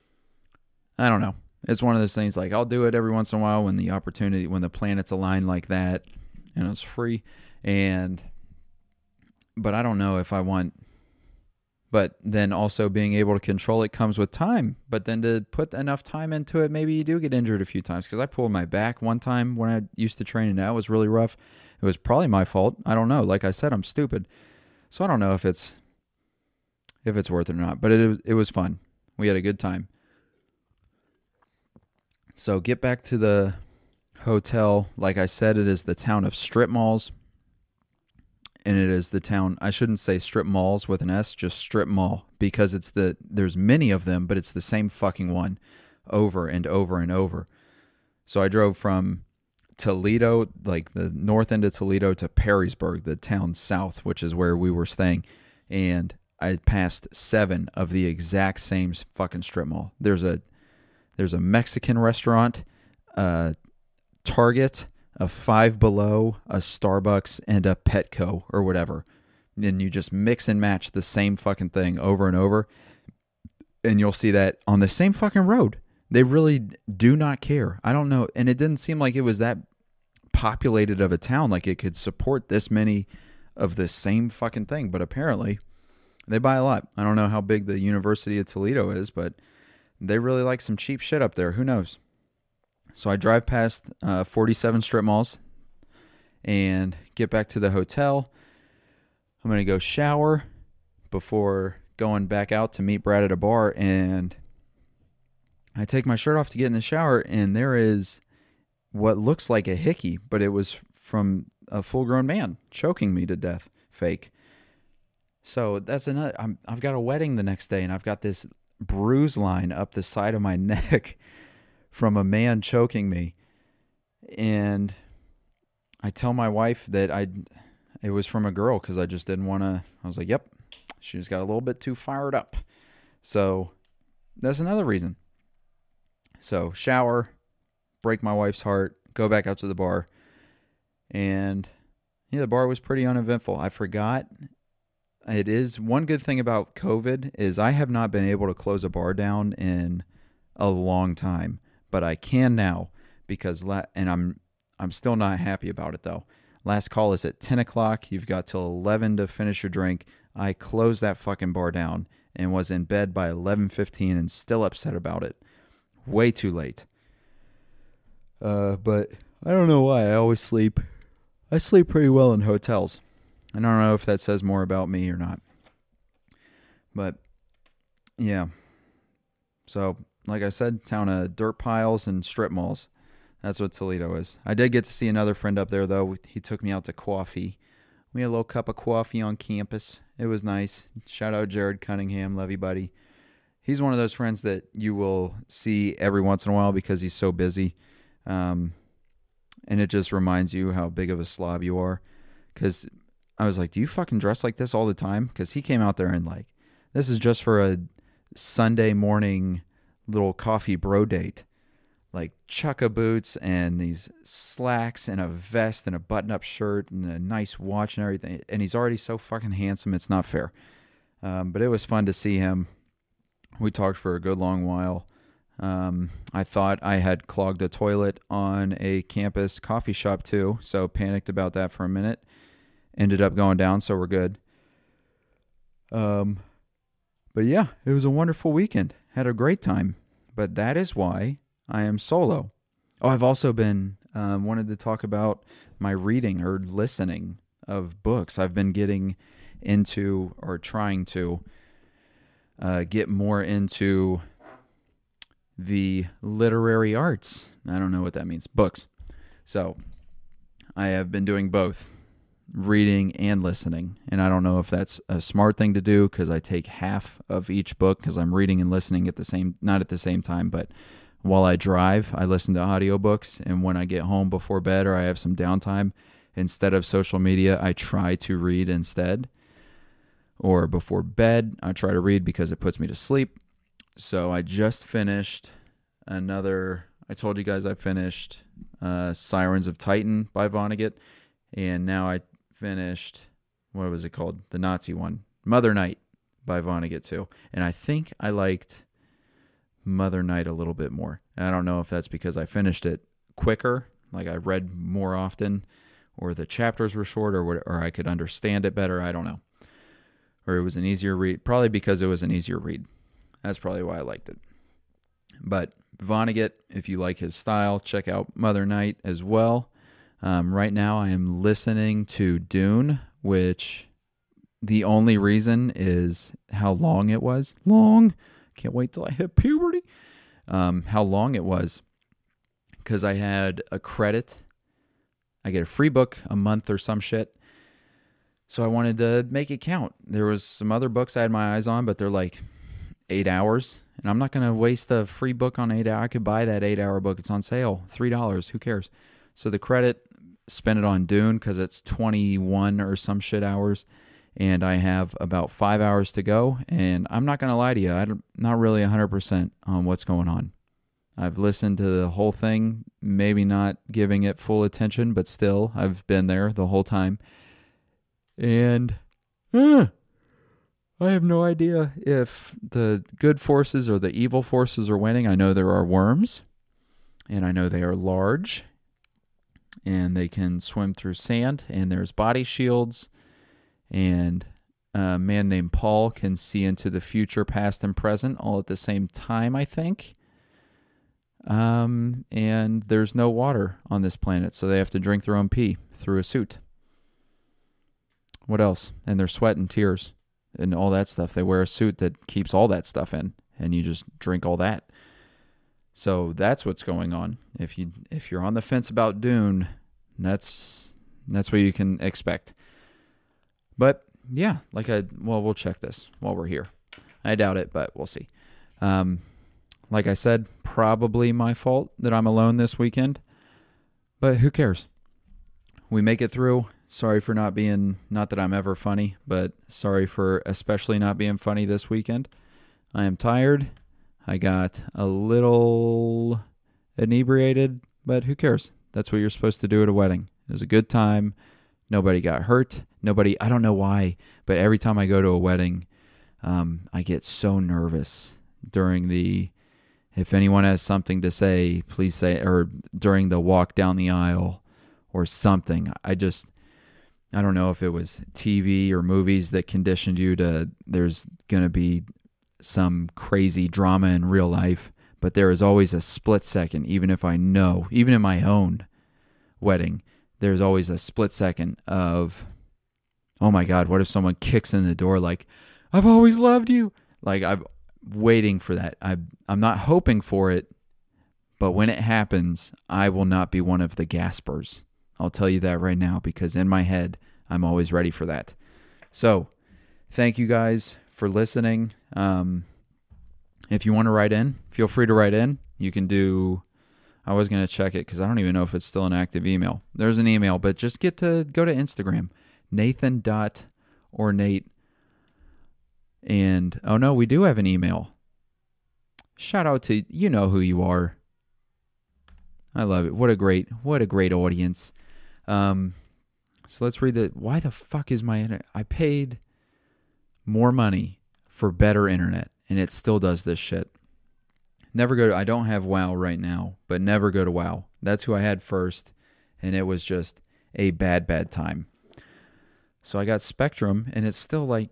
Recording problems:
high frequencies cut off; severe; nothing above 4 kHz

